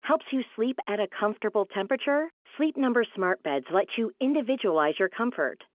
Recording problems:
phone-call audio; nothing above 3.5 kHz

